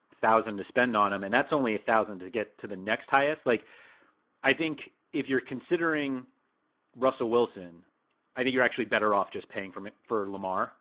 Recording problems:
phone-call audio

